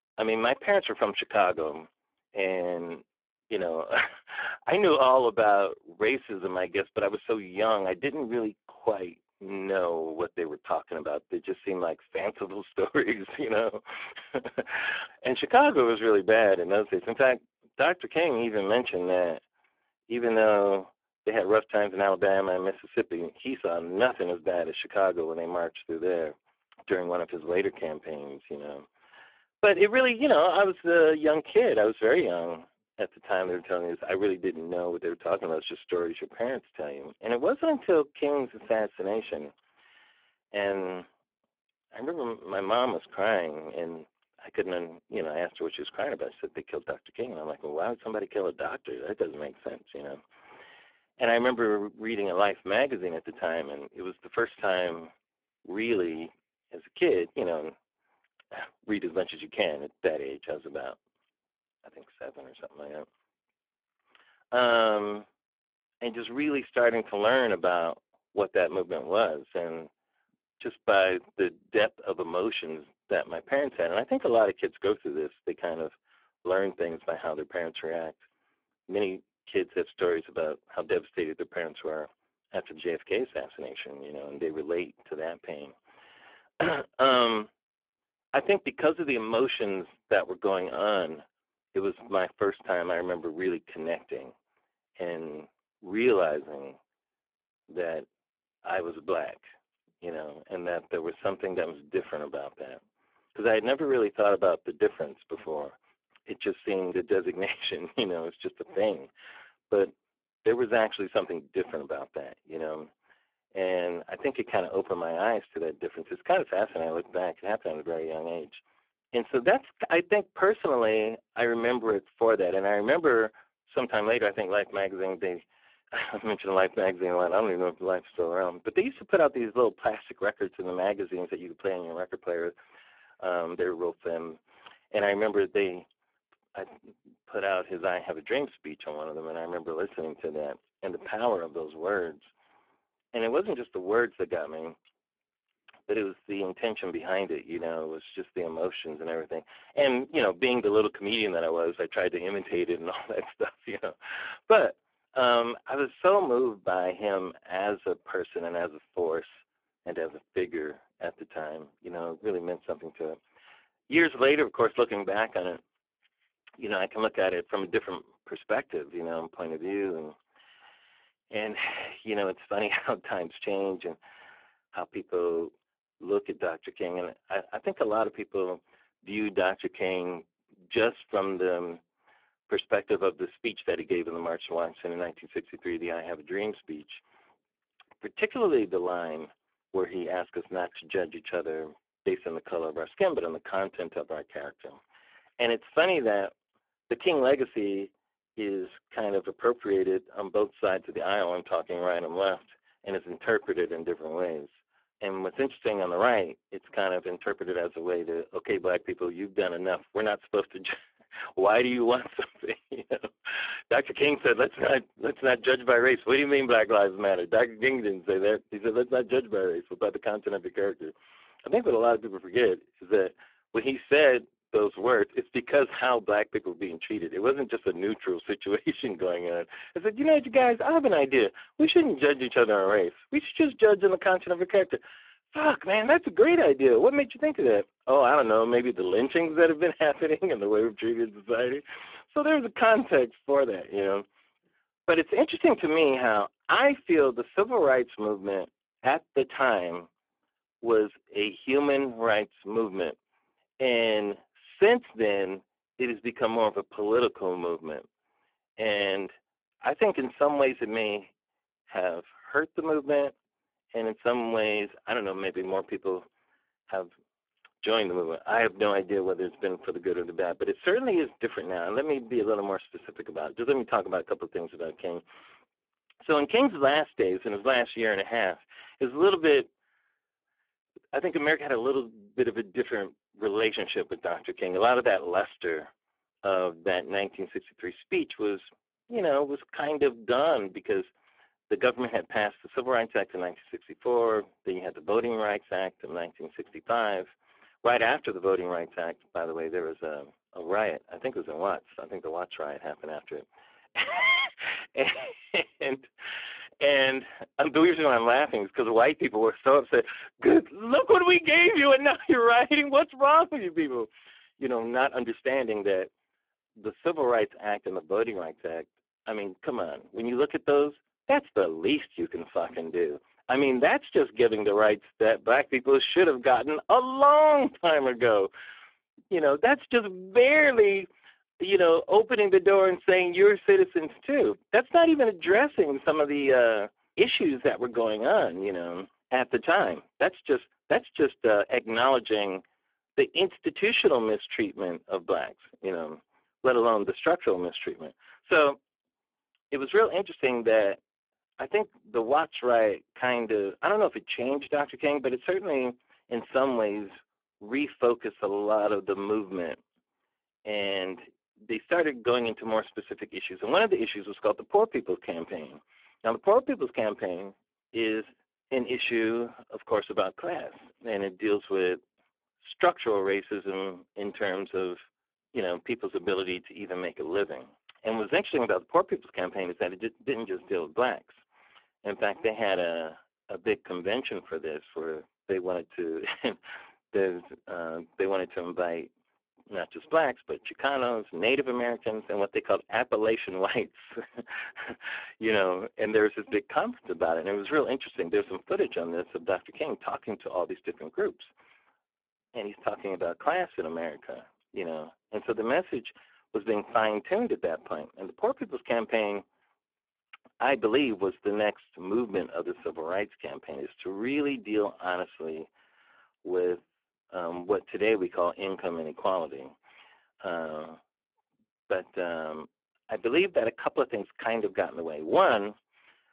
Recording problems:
phone-call audio; poor line; nothing above 3.5 kHz

